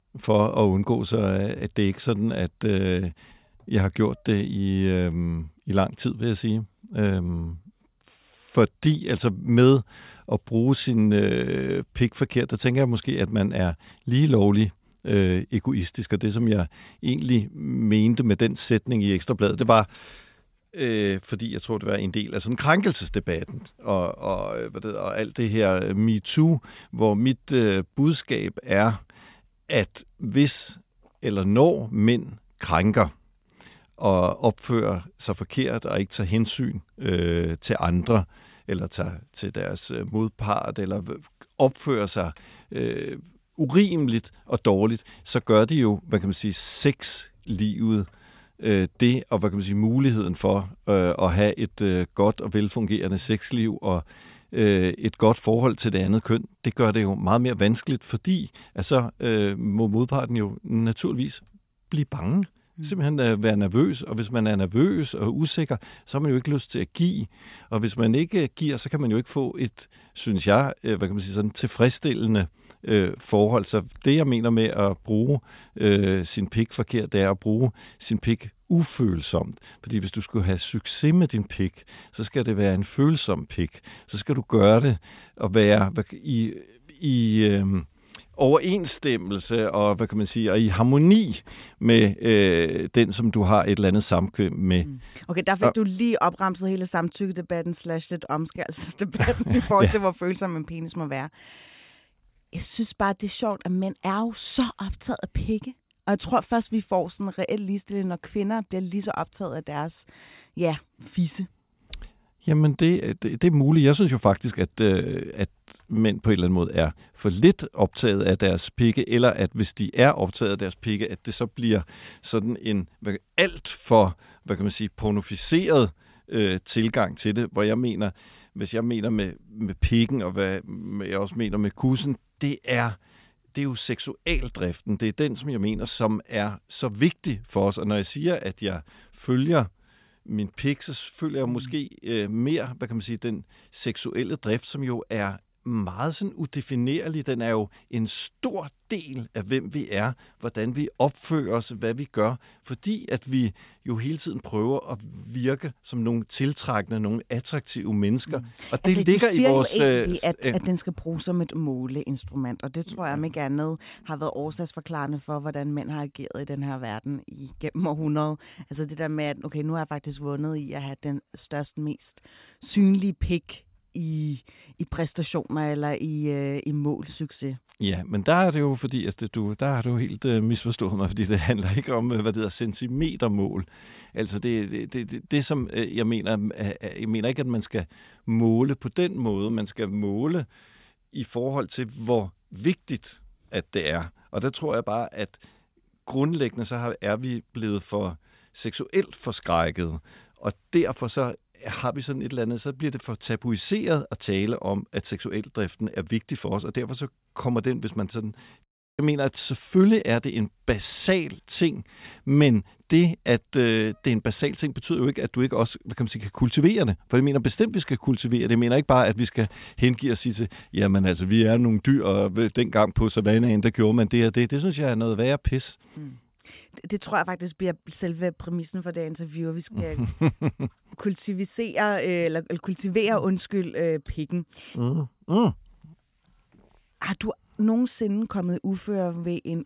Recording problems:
high frequencies cut off; severe; nothing above 4 kHz

